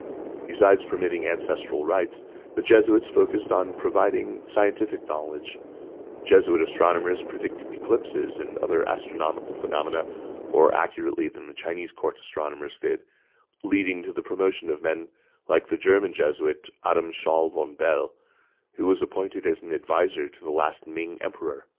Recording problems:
phone-call audio; poor line; nothing above 3 kHz
muffled; very slightly; fading above 3.5 kHz
wind noise on the microphone; occasional gusts; until 11 s; 15 dB below the speech

